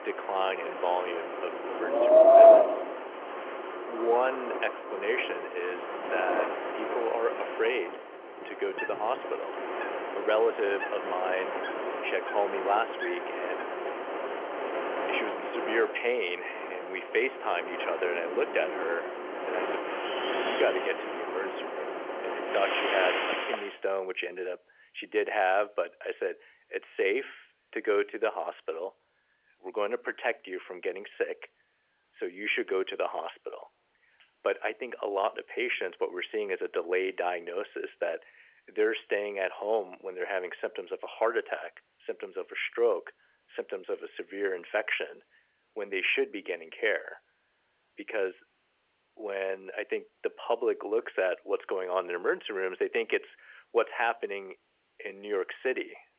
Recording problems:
phone-call audio; nothing above 3 kHz
wind in the background; very loud; until 24 s; 3 dB above the speech

